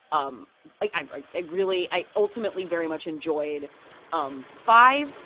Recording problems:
phone-call audio; poor line
traffic noise; faint; throughout; 25 dB below the speech

